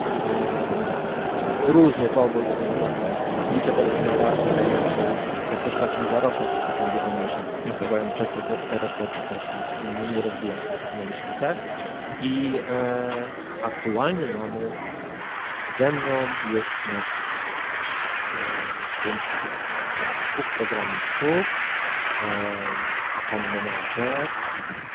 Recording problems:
phone-call audio; poor line
traffic noise; very loud; throughout; 1 dB above the speech

